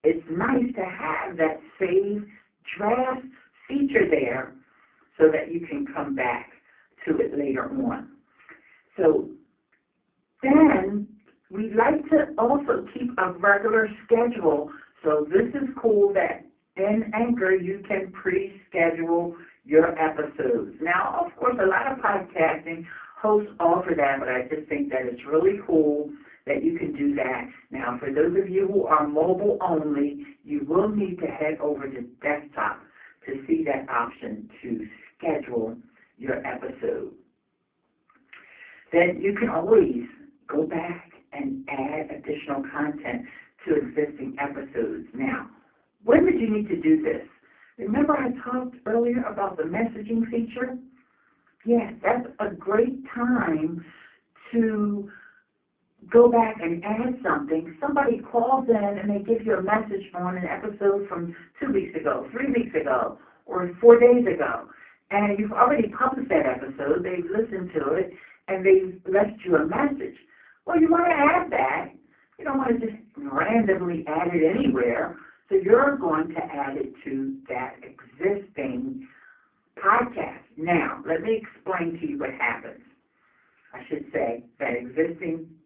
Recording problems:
phone-call audio; poor line
off-mic speech; far
muffled; very; fading above 2.5 kHz
room echo; very slight; dies away in 0.3 s

